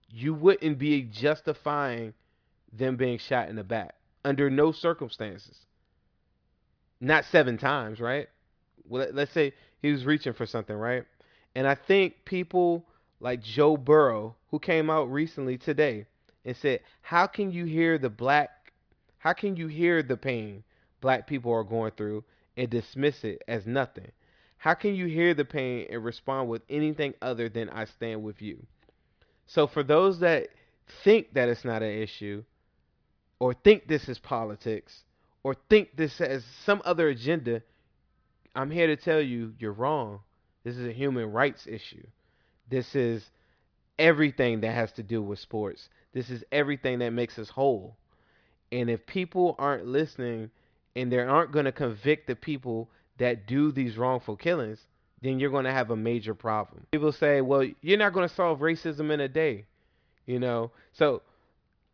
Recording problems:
high frequencies cut off; noticeable; nothing above 5.5 kHz

